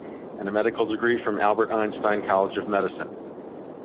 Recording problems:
phone-call audio
wind noise on the microphone; occasional gusts; 15 dB below the speech

